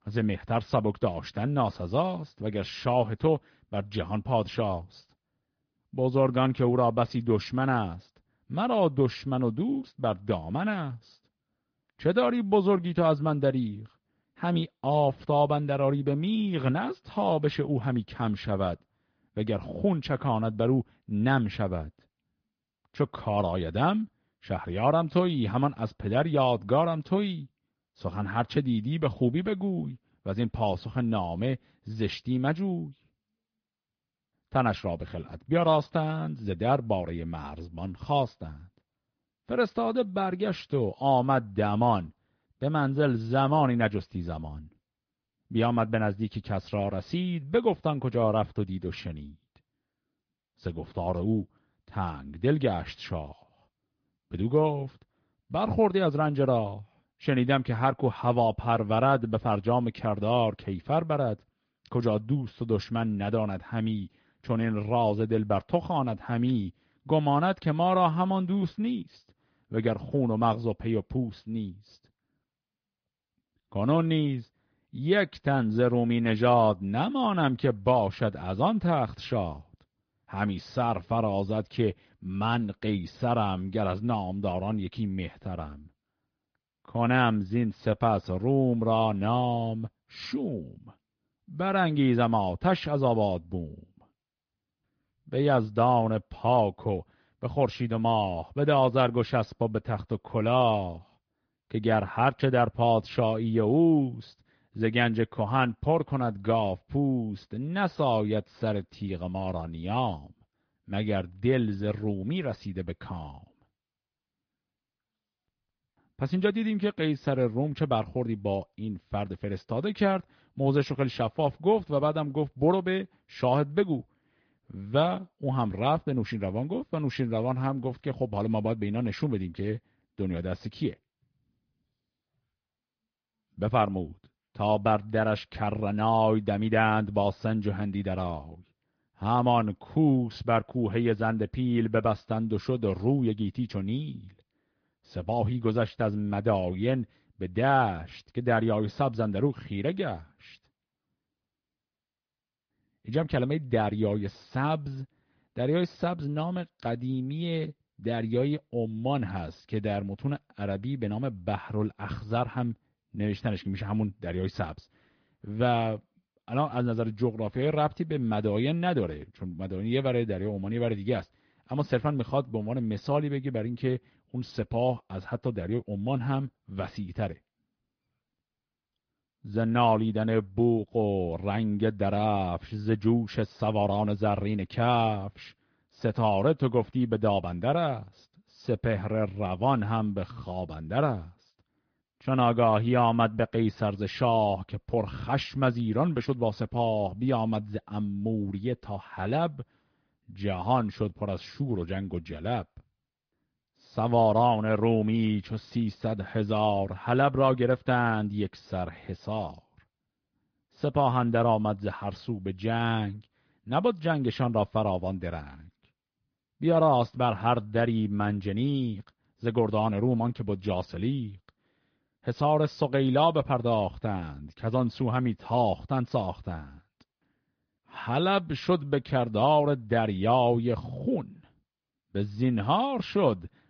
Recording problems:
high frequencies cut off; noticeable; nothing above 5 kHz
garbled, watery; slightly

